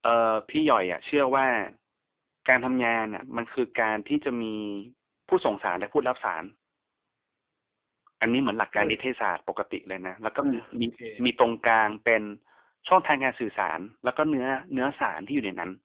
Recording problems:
phone-call audio; poor line

